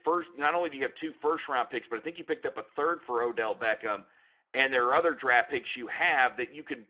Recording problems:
phone-call audio

